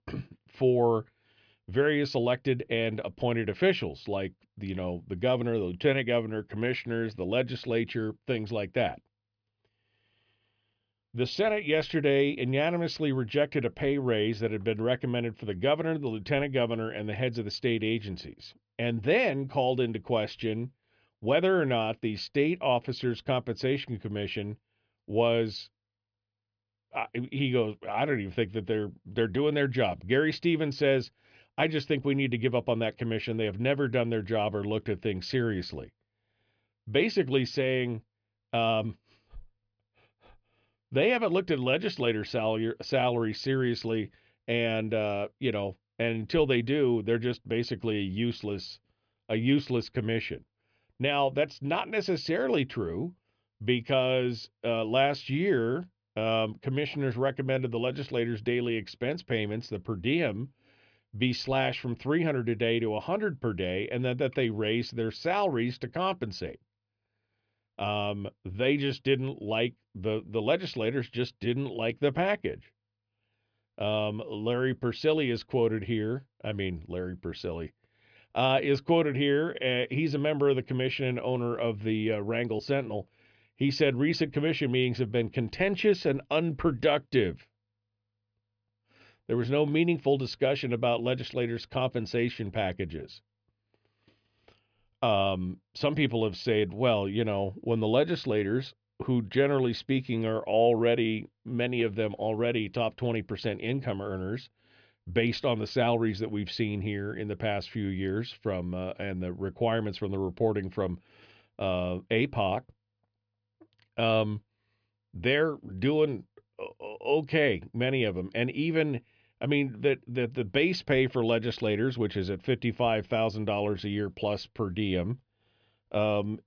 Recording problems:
high frequencies cut off; noticeable; nothing above 5.5 kHz

